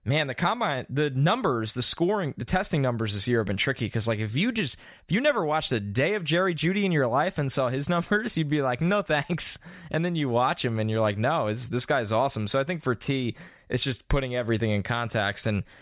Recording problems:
high frequencies cut off; severe; nothing above 4 kHz

